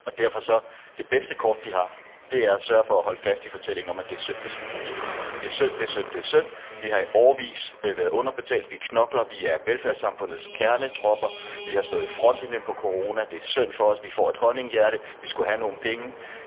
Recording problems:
phone-call audio; poor line; nothing above 3.5 kHz
traffic noise; noticeable; throughout; 15 dB below the speech

